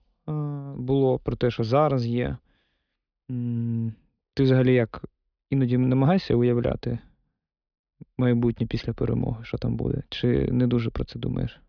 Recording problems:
high frequencies cut off; noticeable; nothing above 5.5 kHz

